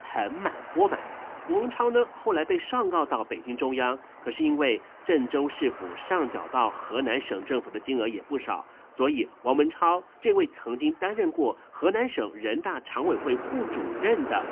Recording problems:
phone-call audio; poor line; nothing above 3 kHz
traffic noise; noticeable; throughout; 15 dB below the speech
jangling keys; very faint; from 5.5 to 7.5 s; peak 40 dB below the speech

